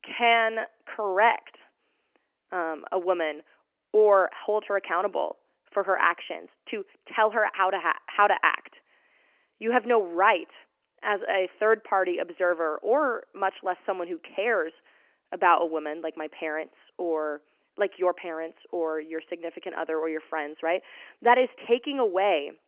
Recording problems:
phone-call audio

